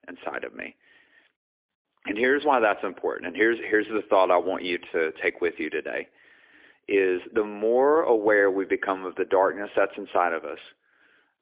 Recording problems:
phone-call audio; poor line; nothing above 3.5 kHz

